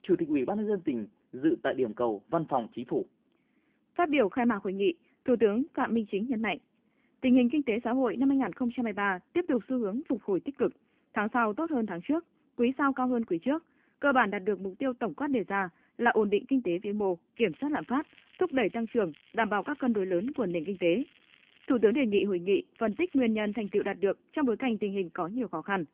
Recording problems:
phone-call audio; nothing above 3 kHz
crackling; faint; from 17 to 22 s and from 23 to 24 s; 30 dB below the speech

